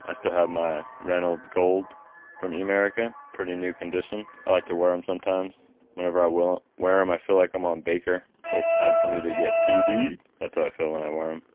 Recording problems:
phone-call audio; poor line; nothing above 3 kHz
traffic noise; noticeable; throughout; 20 dB below the speech
alarm; loud; from 8.5 to 10 s; peak 6 dB above the speech

